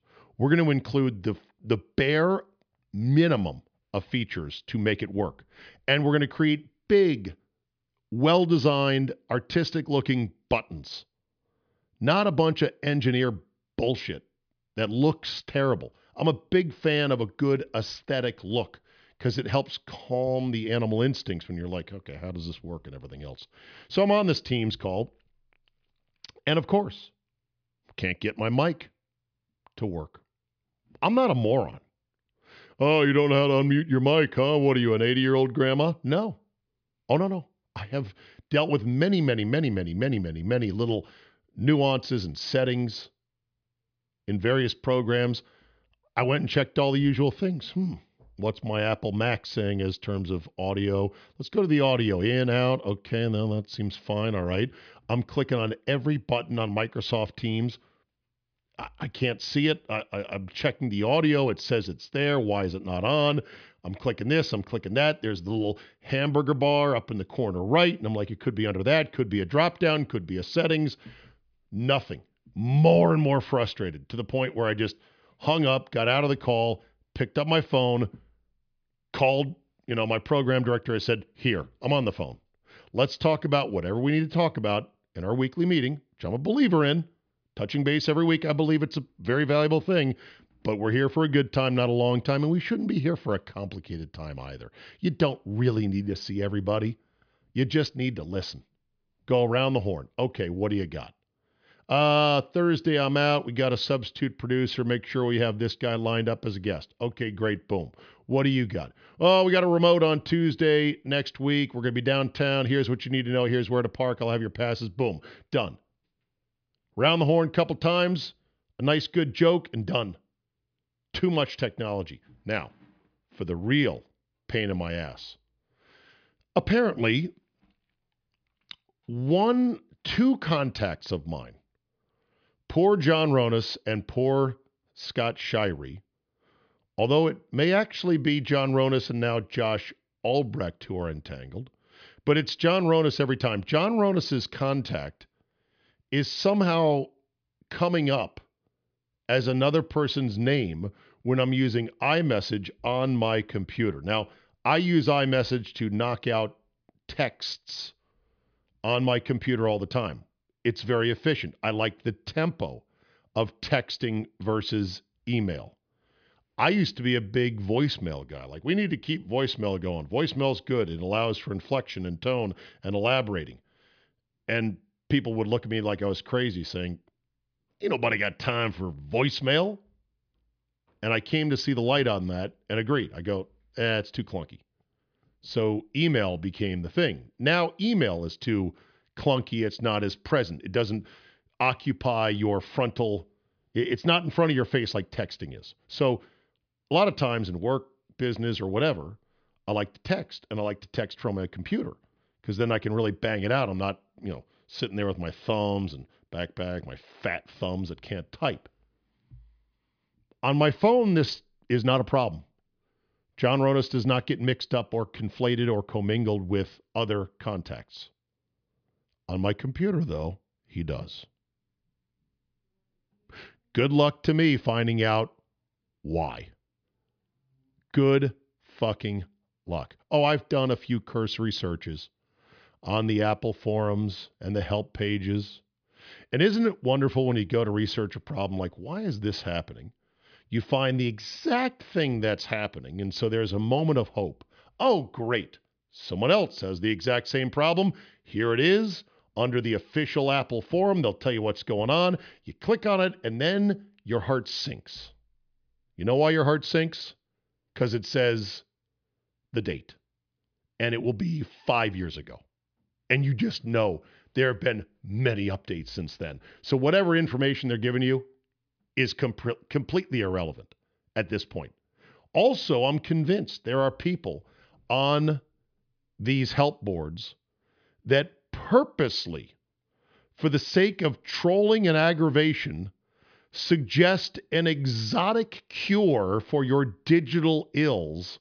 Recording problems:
high frequencies cut off; noticeable; nothing above 5.5 kHz

